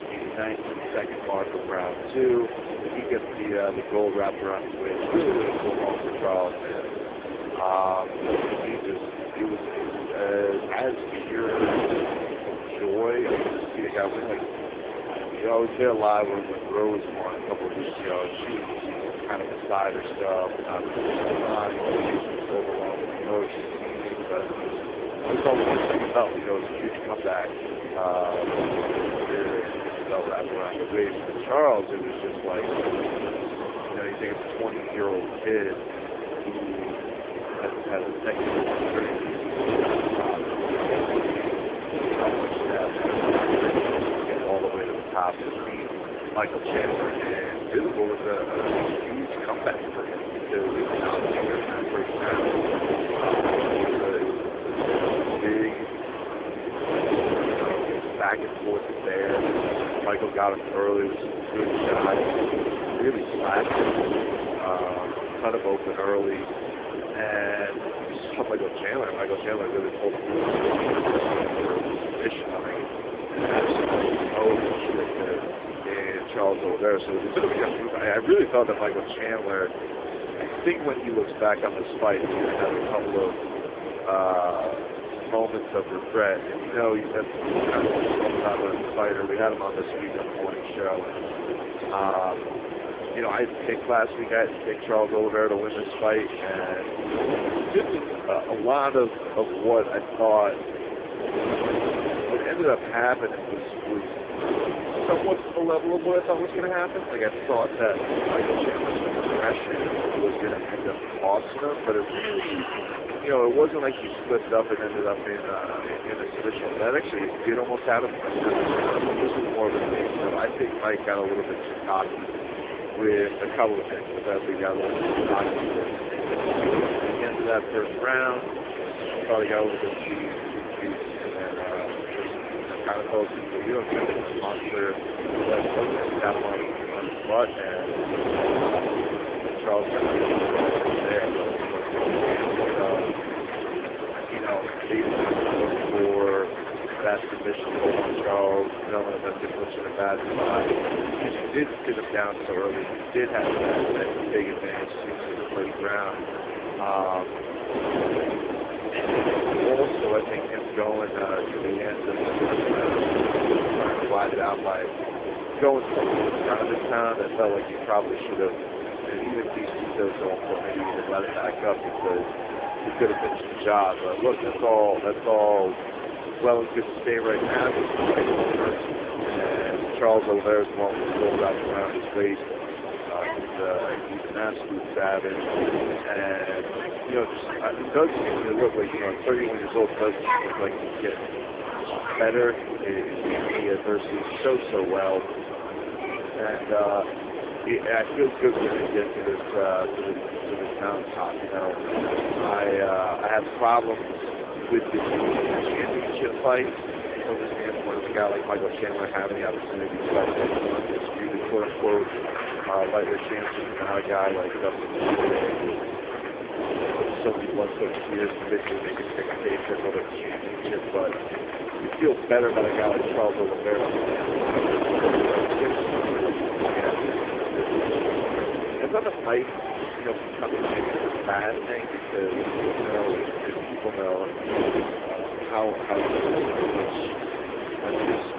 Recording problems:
phone-call audio; poor line
distortion; slight; 15 dB below the speech
wind noise on the microphone; heavy; 4 dB below the speech
murmuring crowd; loud; throughout; 9 dB below the speech

